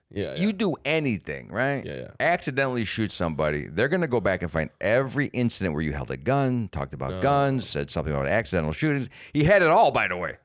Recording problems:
high frequencies cut off; severe; nothing above 4 kHz

